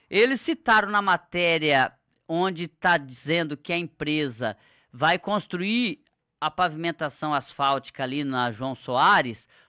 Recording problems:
high frequencies cut off; severe; nothing above 4 kHz

